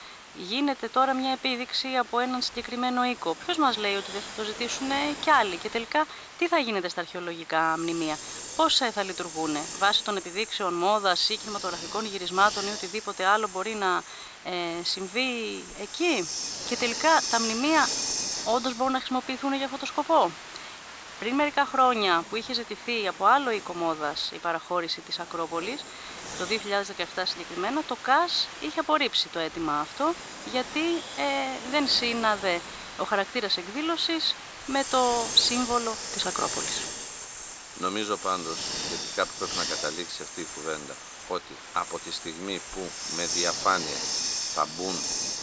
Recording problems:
thin; somewhat; fading below 400 Hz
high frequencies cut off; noticeable; nothing above 8 kHz
hiss; loud; throughout; 7 dB below the speech

